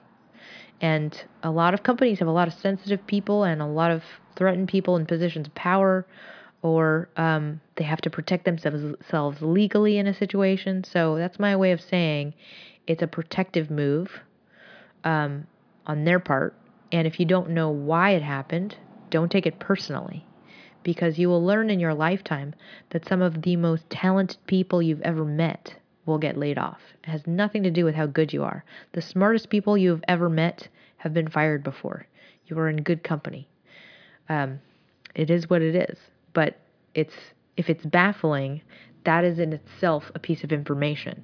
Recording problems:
high frequencies cut off; noticeable; nothing above 5.5 kHz

